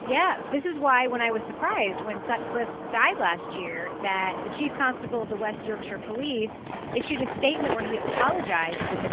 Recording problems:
phone-call audio; nothing above 3.5 kHz
wind in the background; loud; throughout; 7 dB below the speech

